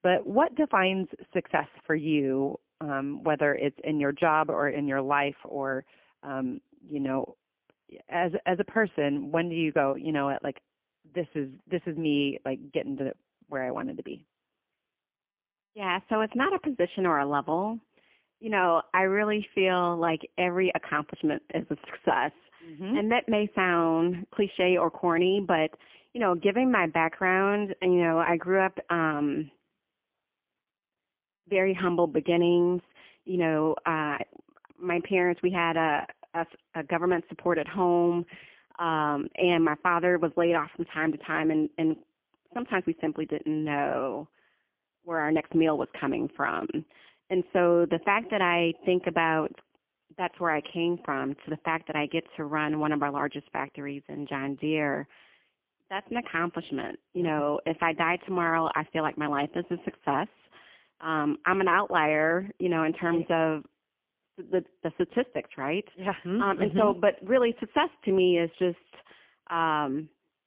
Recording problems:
phone-call audio; poor line; nothing above 3 kHz

